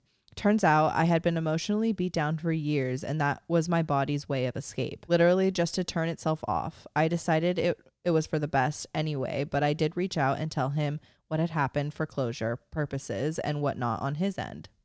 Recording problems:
high frequencies cut off; noticeable; nothing above 8 kHz

